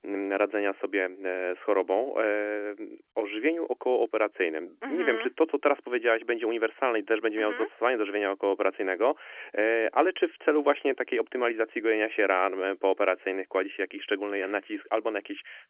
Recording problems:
phone-call audio

